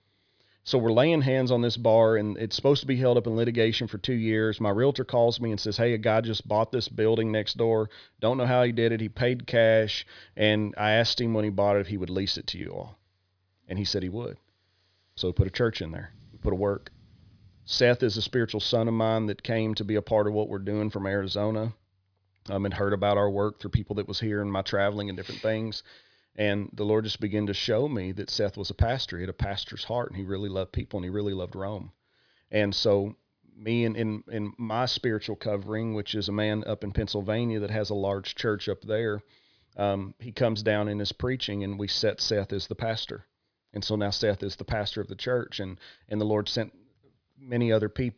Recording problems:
high frequencies cut off; noticeable; nothing above 5.5 kHz

